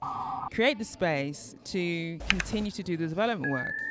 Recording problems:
high frequencies cut off; noticeable; nothing above 8 kHz
background chatter; faint; throughout; 3 voices, 25 dB below the speech
siren; noticeable; at the start; peak 3 dB below the speech
keyboard typing; loud; at 2.5 s; peak 2 dB above the speech
alarm; noticeable; at 3.5 s; peak 2 dB below the speech

